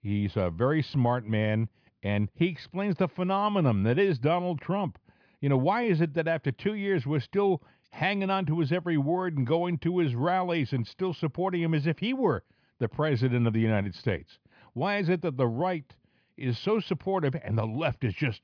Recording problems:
high frequencies cut off; noticeable; nothing above 5.5 kHz

